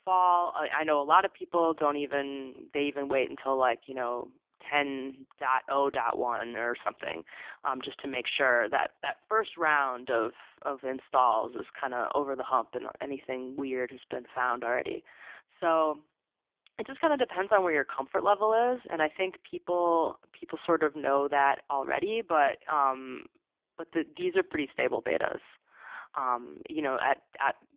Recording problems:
phone-call audio; poor line; nothing above 3.5 kHz

